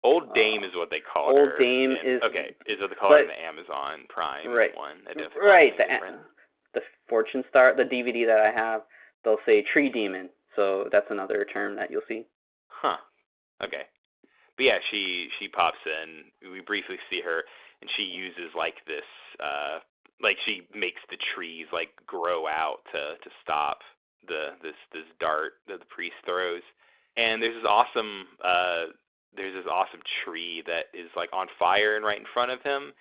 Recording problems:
phone-call audio; nothing above 3.5 kHz

